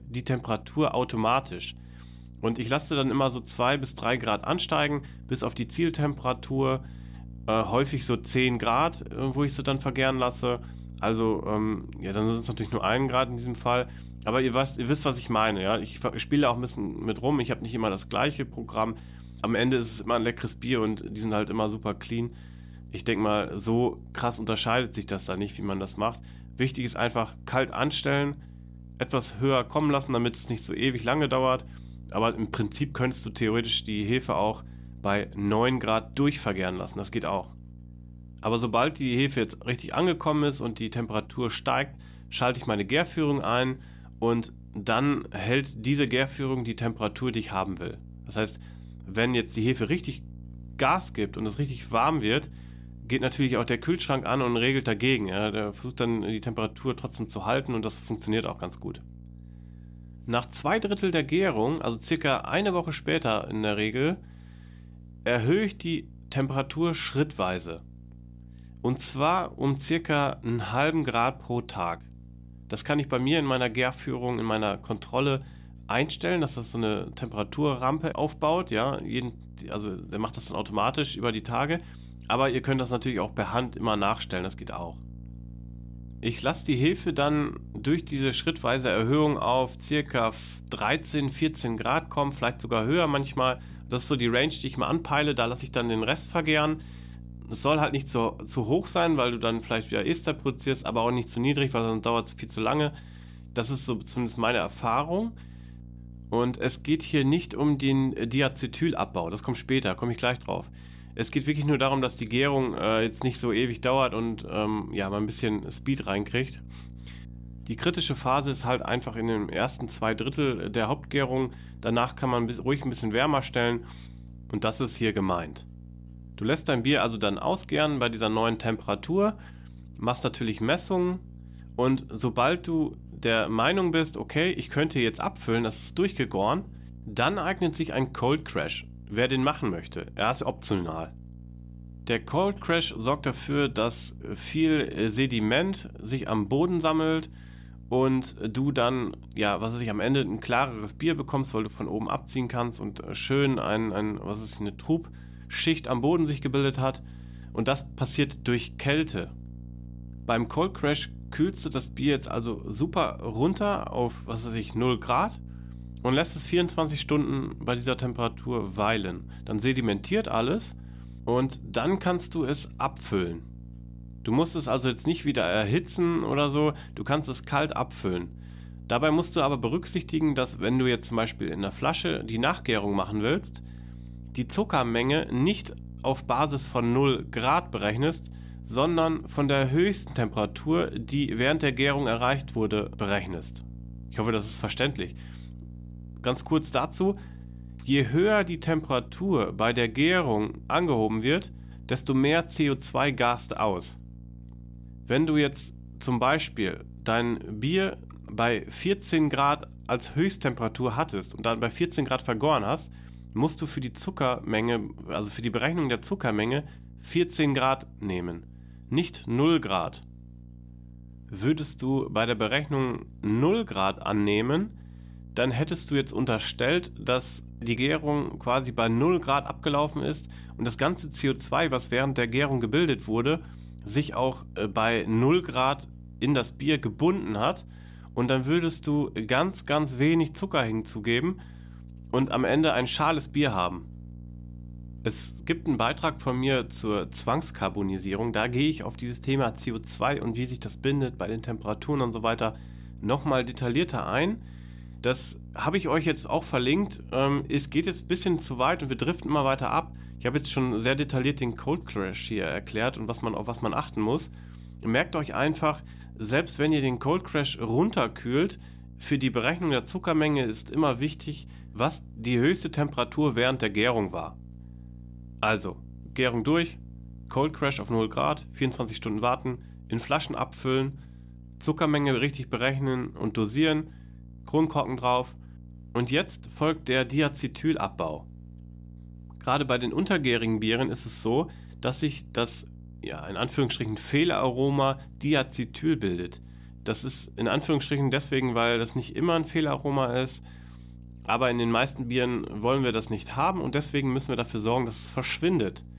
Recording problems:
high frequencies cut off; severe; nothing above 4 kHz
electrical hum; faint; throughout; 60 Hz, 30 dB below the speech

